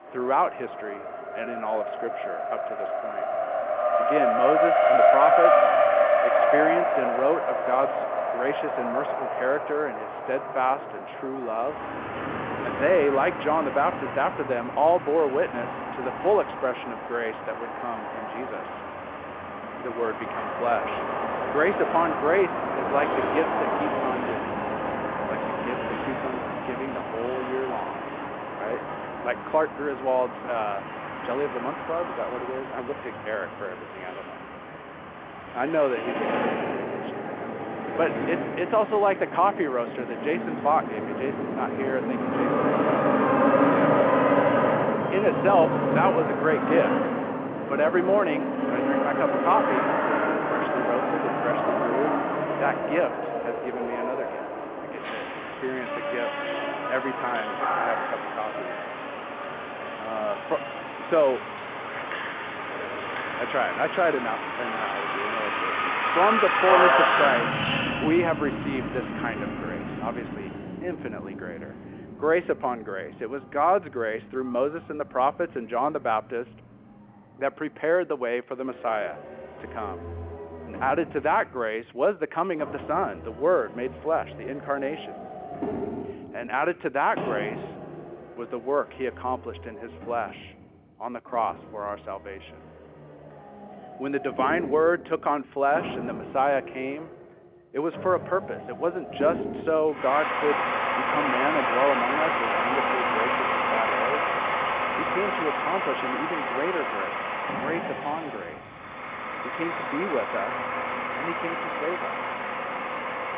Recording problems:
phone-call audio
traffic noise; very loud; throughout; 1 dB above the speech

